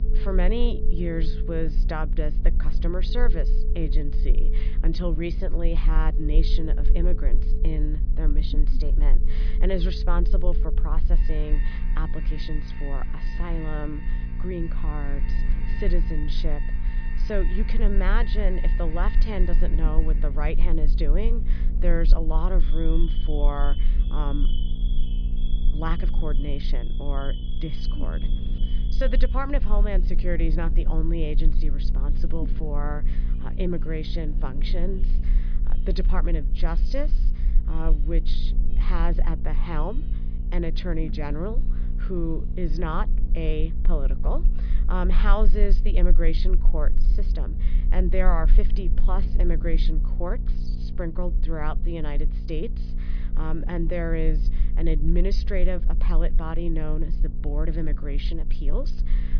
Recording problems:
high frequencies cut off; noticeable; nothing above 5.5 kHz
electrical hum; noticeable; throughout; 60 Hz, 15 dB below the speech
alarms or sirens; noticeable; until 43 s; 15 dB below the speech
low rumble; noticeable; throughout; 20 dB below the speech

